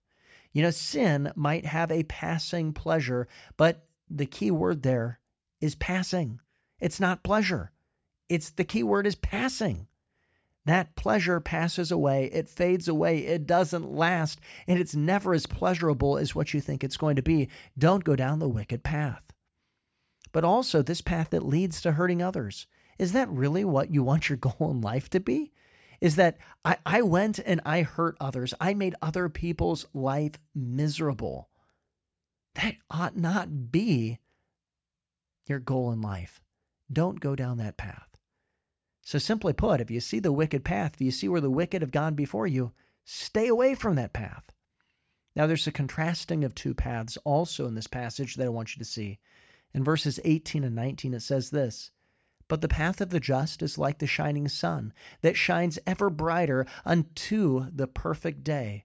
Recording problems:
high frequencies cut off; noticeable; nothing above 8 kHz

